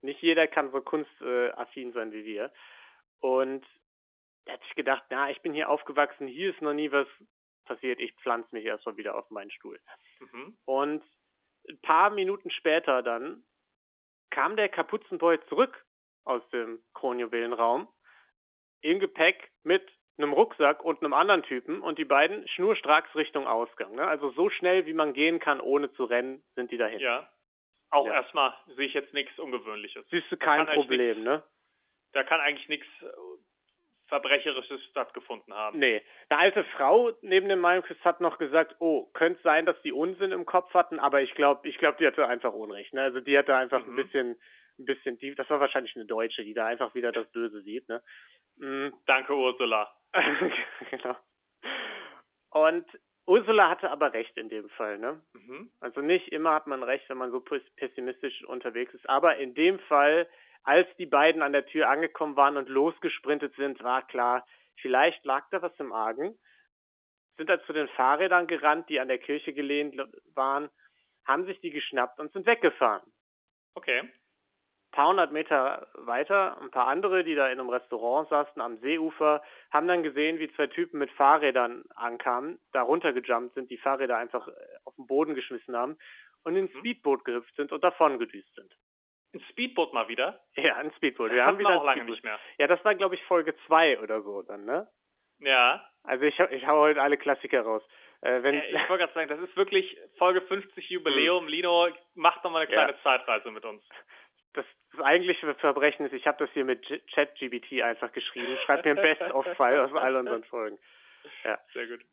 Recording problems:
phone-call audio; nothing above 3.5 kHz

